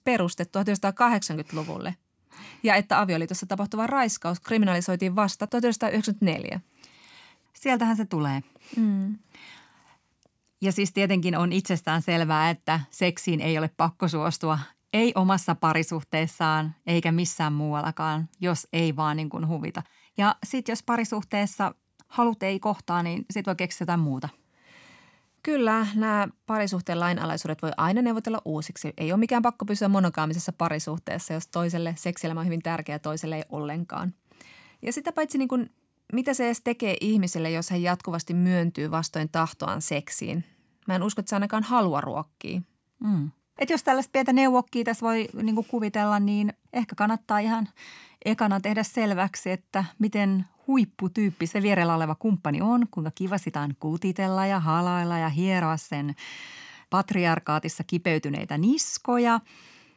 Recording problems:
high frequencies cut off; noticeable; nothing above 8 kHz

